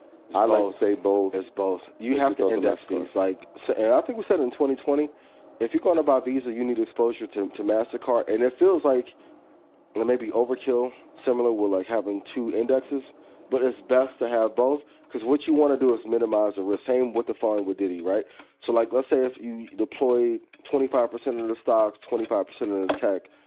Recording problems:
phone-call audio; nothing above 3.5 kHz
traffic noise; faint; throughout; 20 dB below the speech

